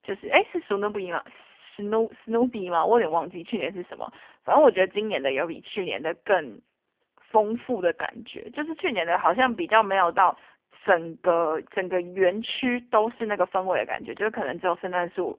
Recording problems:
phone-call audio; poor line; nothing above 3.5 kHz

